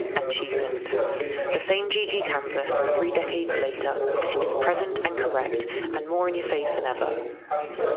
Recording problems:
squashed, flat; heavily, background pumping
phone-call audio; nothing above 3 kHz
background chatter; loud; throughout; 2 voices, 1 dB below the speech

